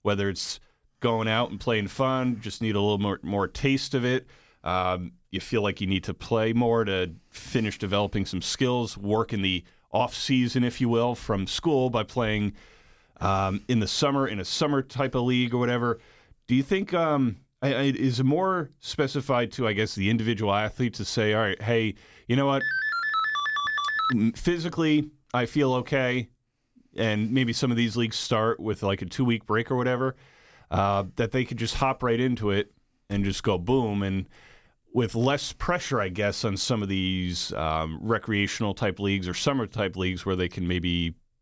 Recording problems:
high frequencies cut off; noticeable; nothing above 8 kHz
phone ringing; loud; from 23 to 24 s; peak 1 dB above the speech

